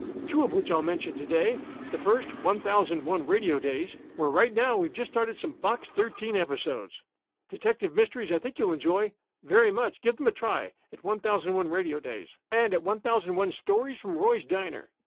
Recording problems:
phone-call audio; poor line
traffic noise; noticeable; until 6 s; 15 dB below the speech

